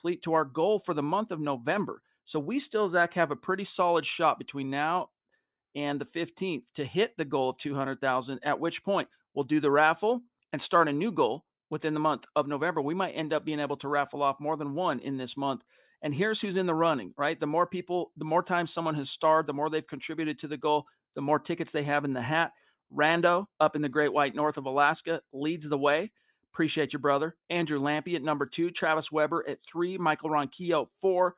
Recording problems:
high frequencies cut off; severe; nothing above 4 kHz

